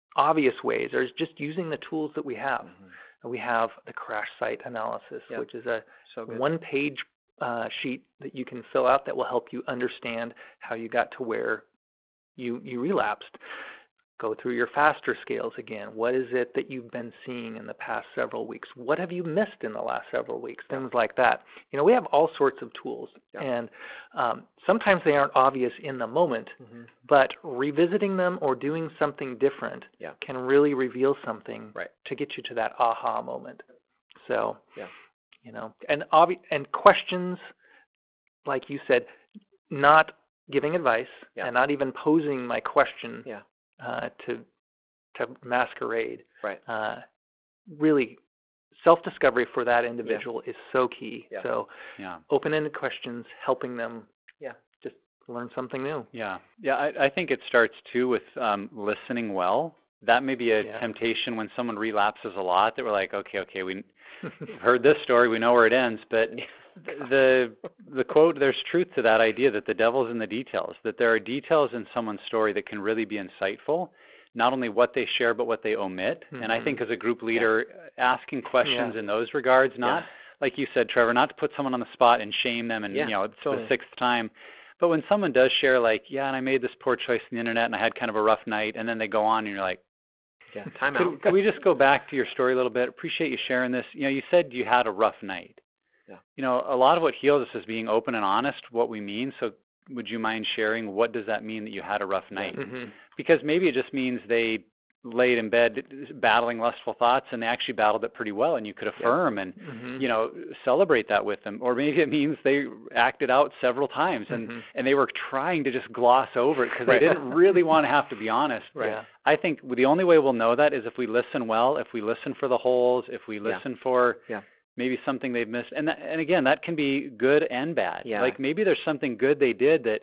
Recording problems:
phone-call audio

